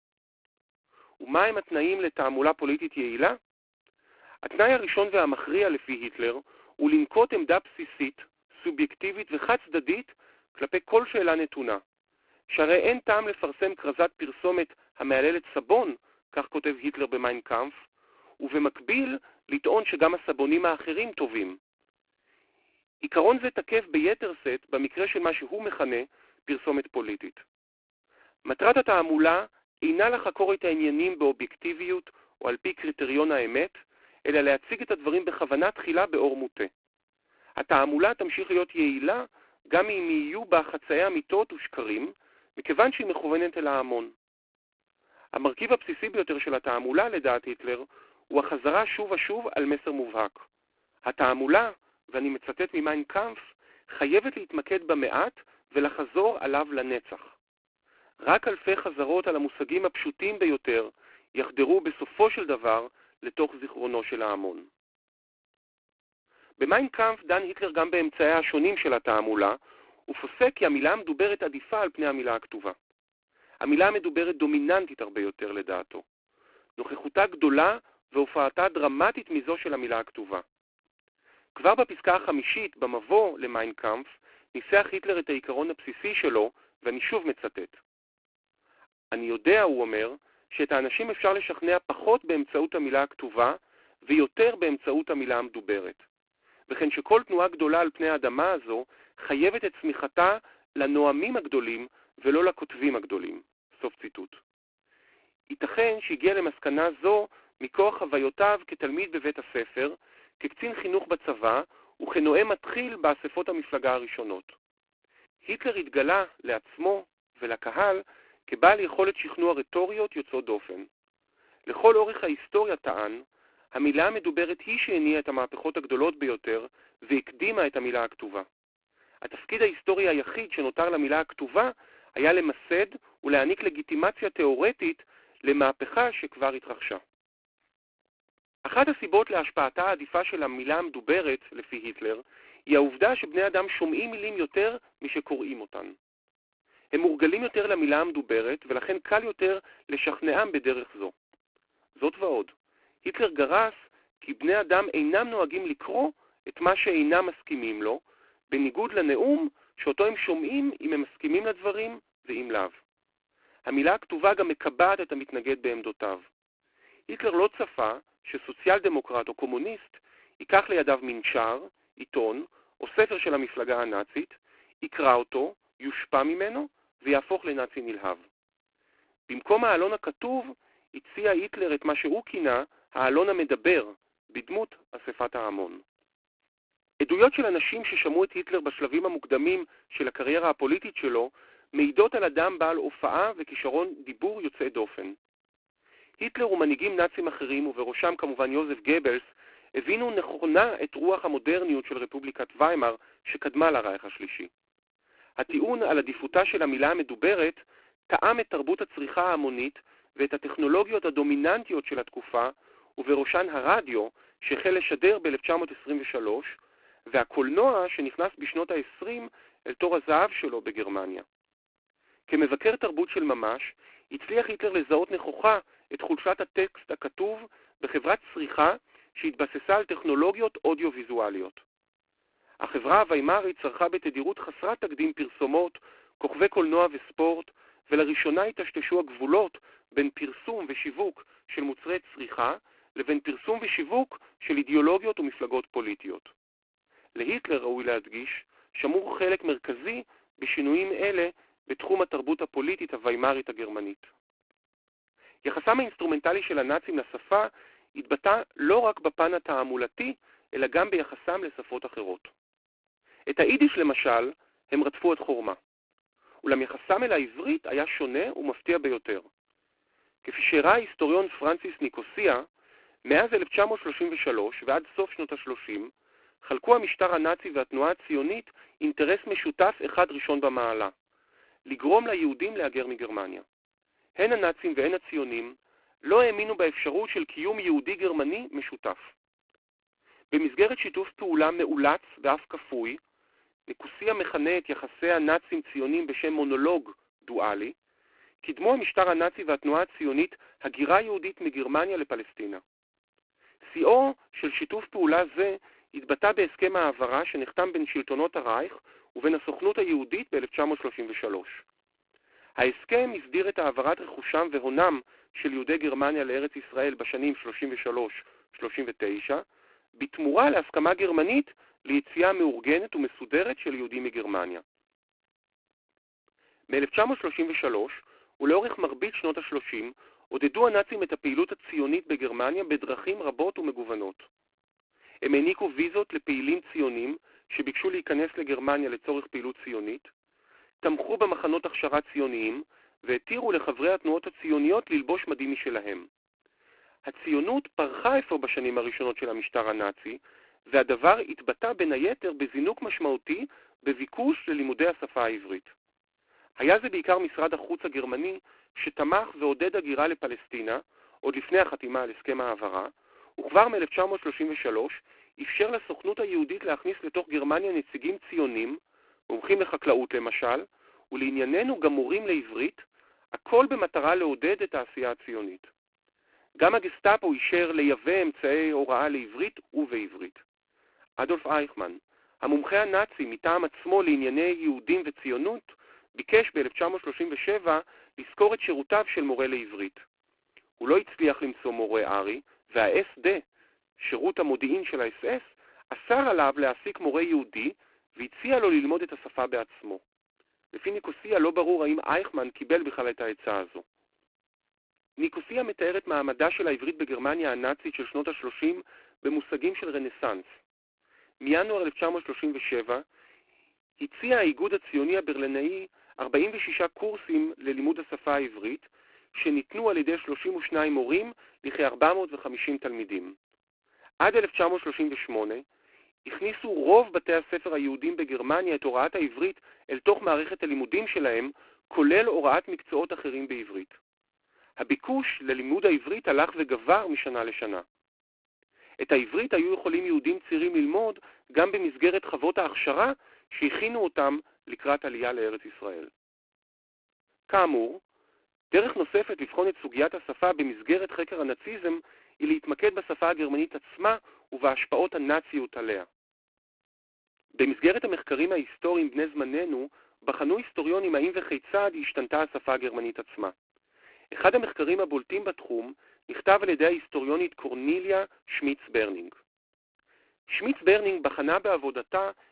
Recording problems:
phone-call audio; poor line; nothing above 4 kHz

